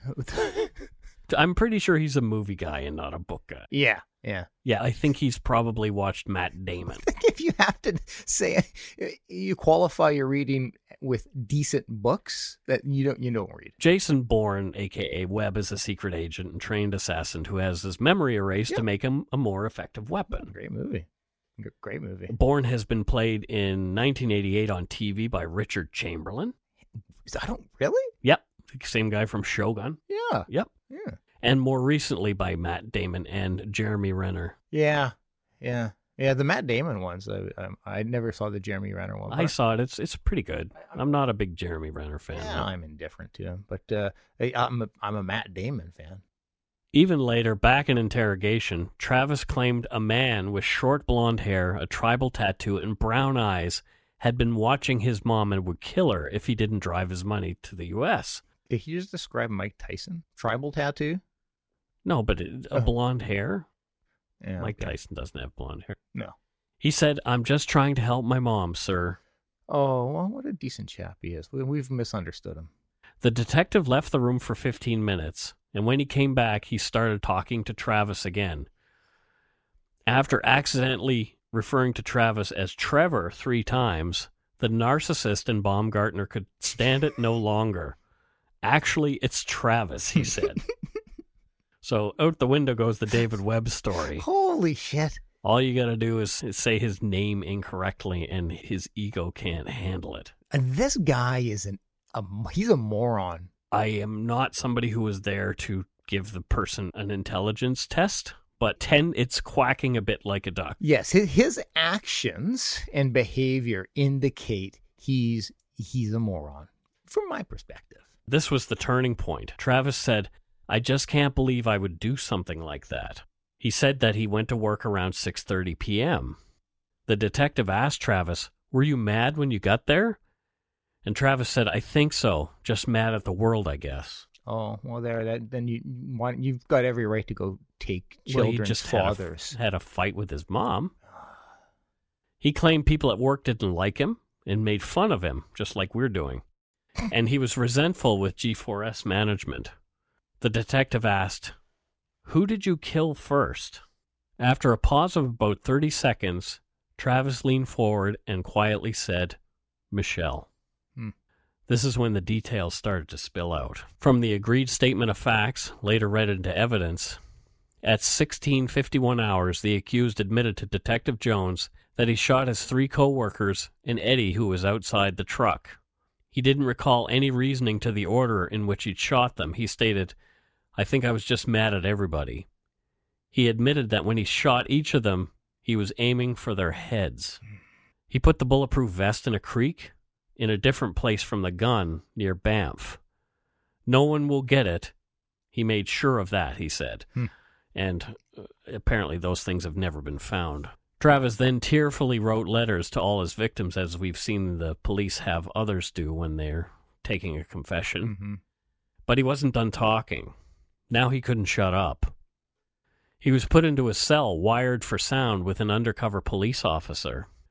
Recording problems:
high frequencies cut off; noticeable; nothing above 8 kHz

